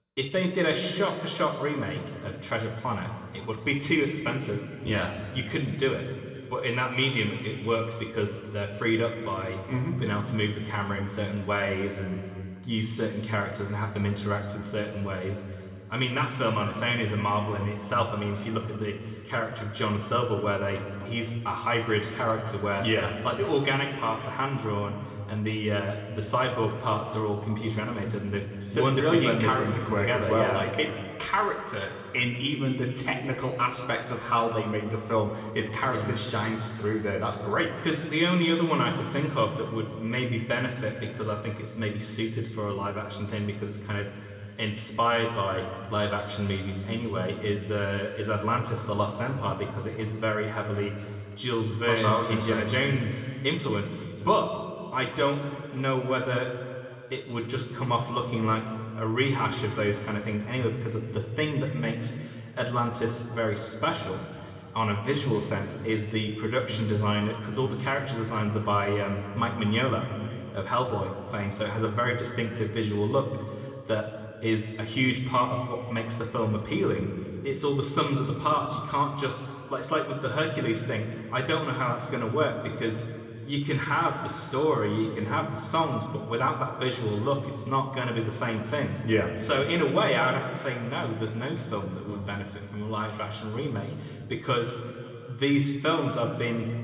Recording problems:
off-mic speech; far
high frequencies cut off; severe; nothing above 4 kHz
room echo; noticeable; dies away in 2.1 s

